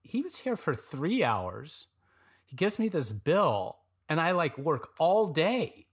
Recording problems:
high frequencies cut off; severe; nothing above 4 kHz

